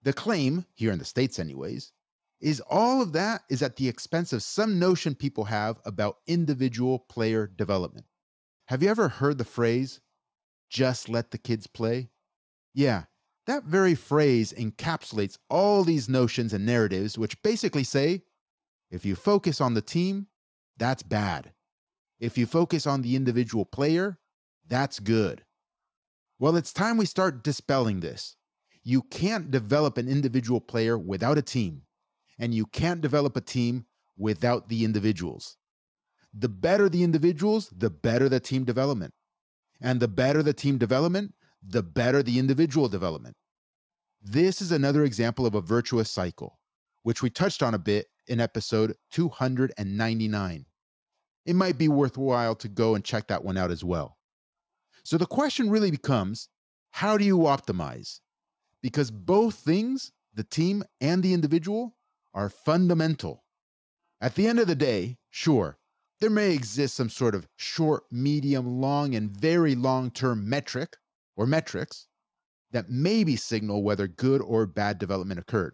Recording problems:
high frequencies cut off; noticeable; nothing above 8 kHz

